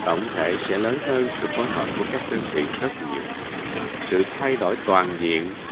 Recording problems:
phone-call audio; nothing above 3.5 kHz
wind noise on the microphone; heavy; 5 dB below the speech

